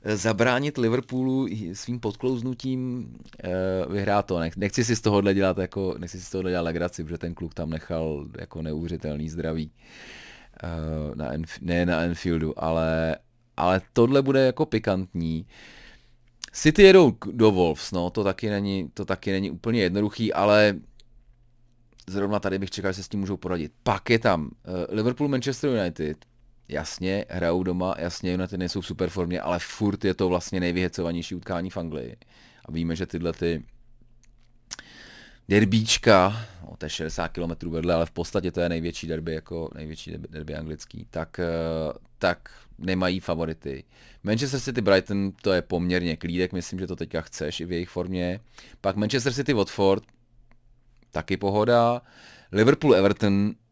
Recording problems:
high frequencies cut off; noticeable; nothing above 8 kHz

